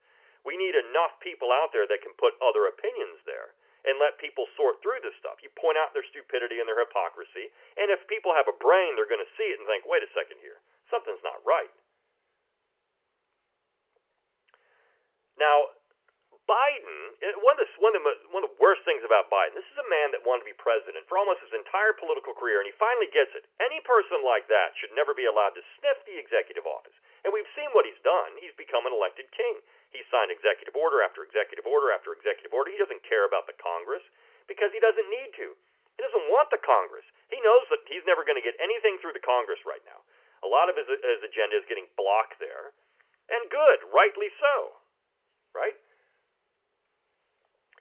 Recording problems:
phone-call audio; nothing above 3 kHz

